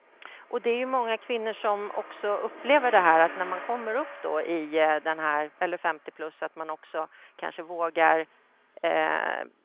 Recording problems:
phone-call audio
traffic noise; noticeable; throughout; 15 dB below the speech

